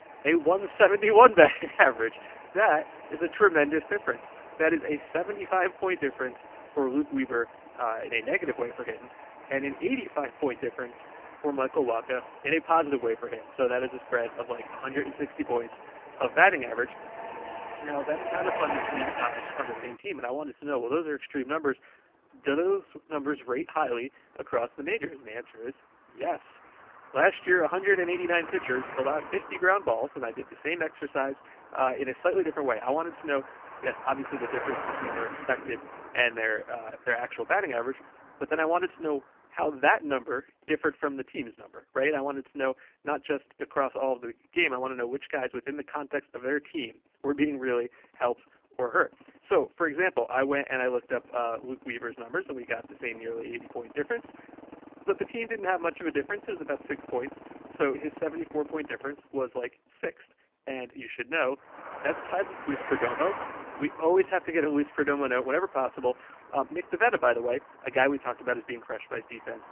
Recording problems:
phone-call audio; poor line; nothing above 3 kHz
traffic noise; noticeable; throughout; 15 dB below the speech

